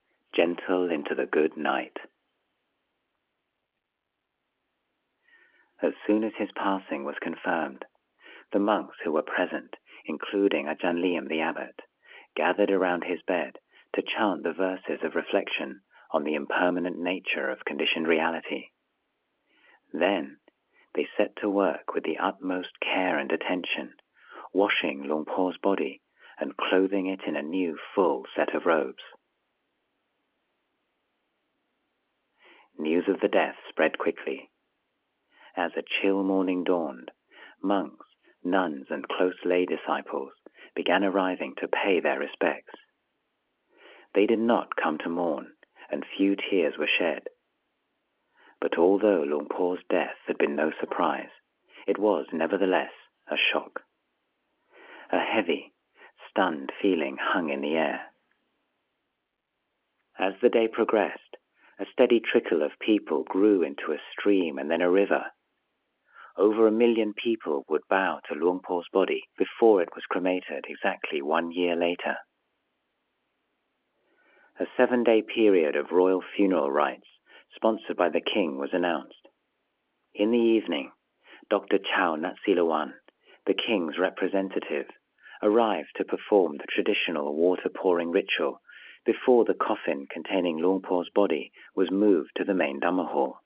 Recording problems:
phone-call audio; nothing above 3.5 kHz

